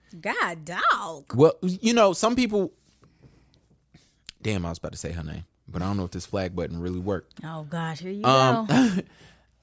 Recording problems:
high frequencies cut off; noticeable; nothing above 8 kHz

